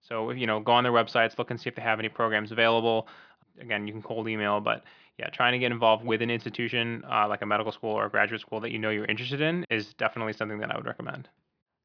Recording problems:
high frequencies cut off; noticeable; nothing above 5.5 kHz

